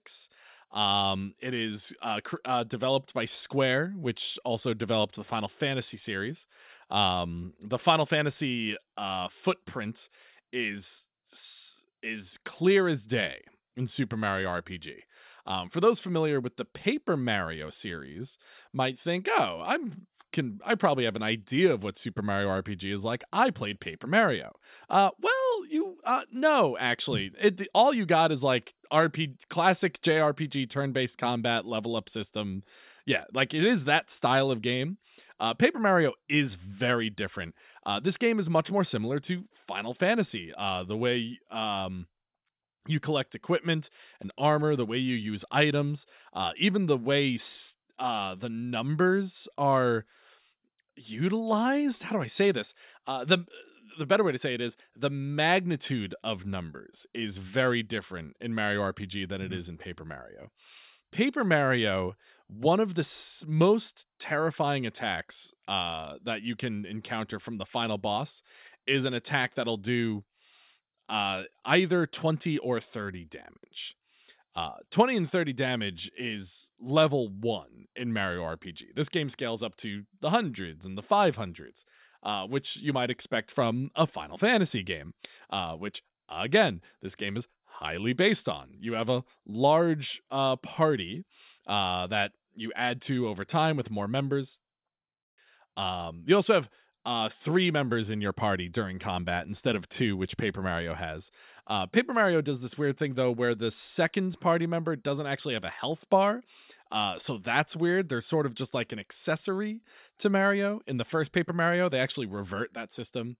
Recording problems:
high frequencies cut off; severe; nothing above 4 kHz

